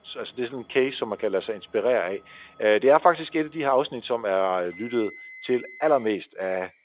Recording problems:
phone-call audio; nothing above 3.5 kHz
traffic noise; faint; throughout; 20 dB below the speech

